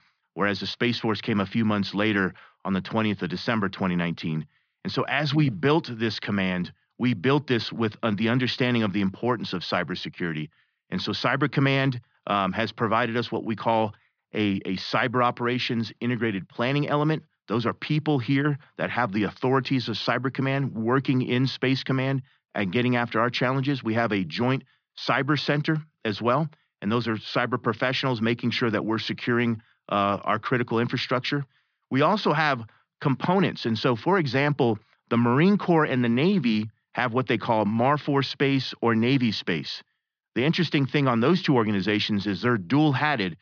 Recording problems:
high frequencies cut off; noticeable; nothing above 5.5 kHz

